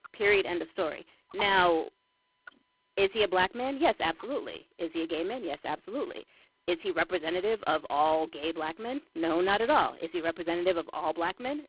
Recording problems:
phone-call audio; poor line; nothing above 3.5 kHz

